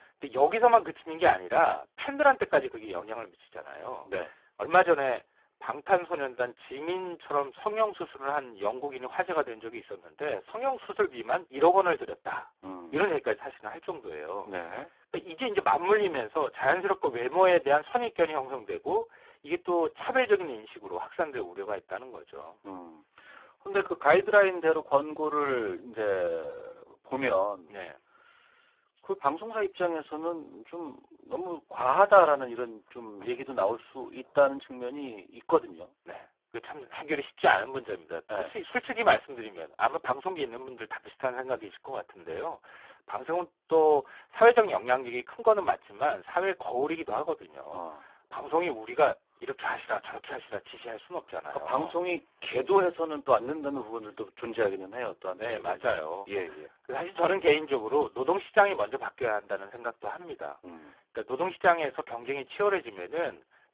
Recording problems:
phone-call audio; poor line

